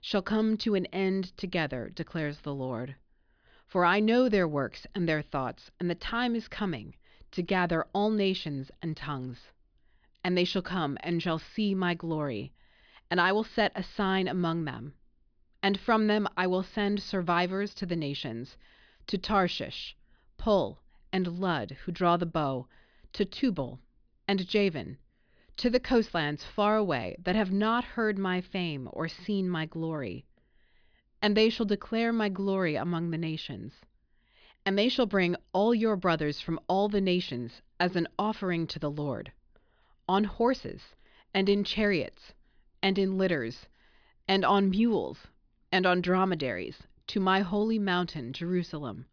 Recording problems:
high frequencies cut off; noticeable; nothing above 5.5 kHz

